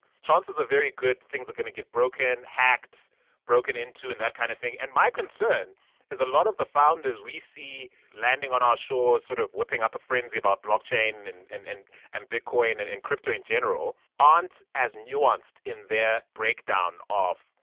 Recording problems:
phone-call audio; poor line

